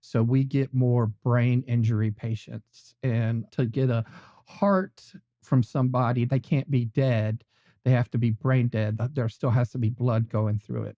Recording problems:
muffled; very; fading above 2 kHz
high frequencies cut off; noticeable; nothing above 8 kHz

